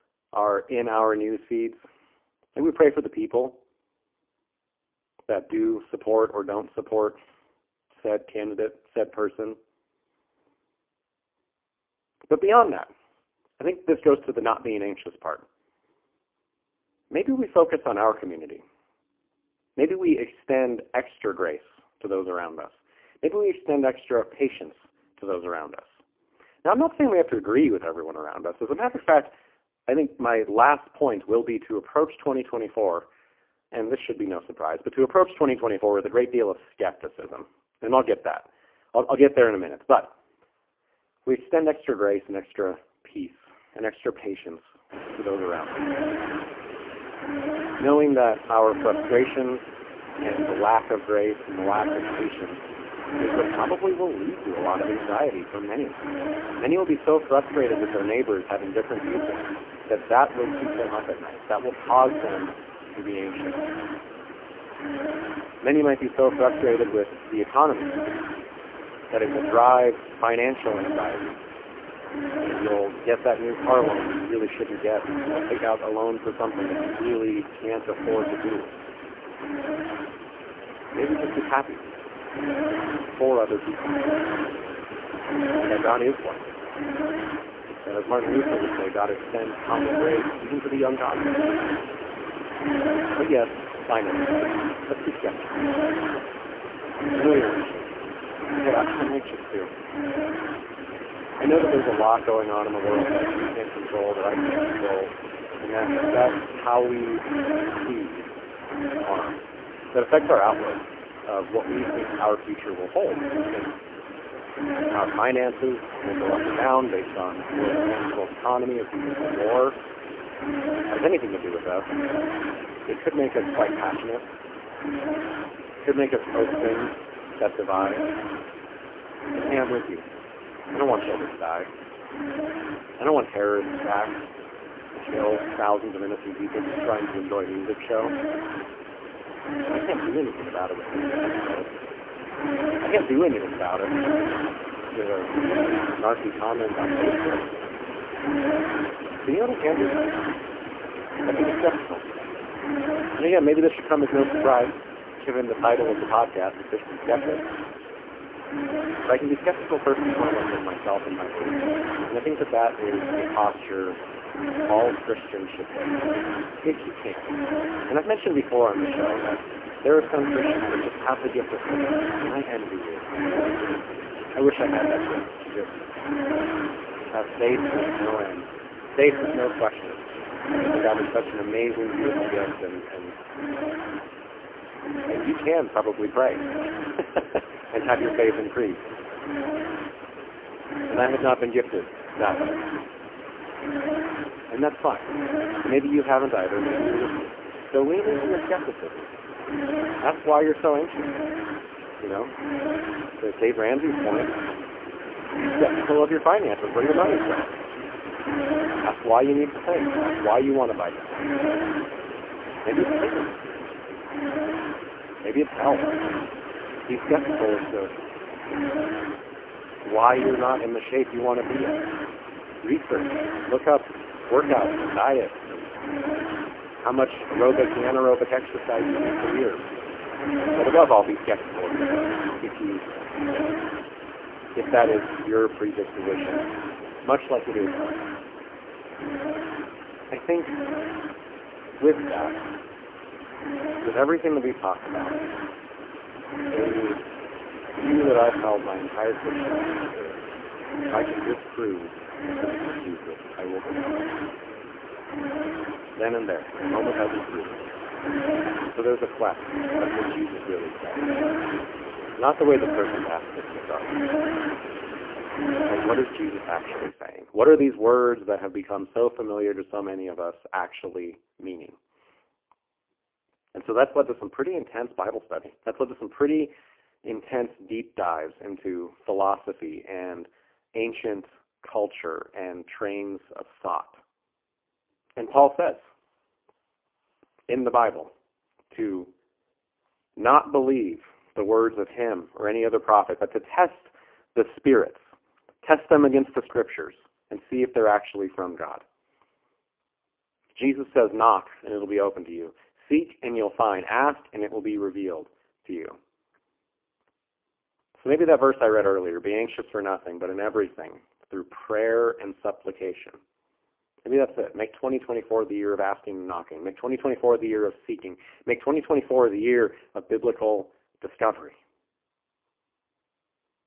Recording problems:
phone-call audio; poor line
hiss; loud; from 45 s to 4:27; 6 dB below the speech

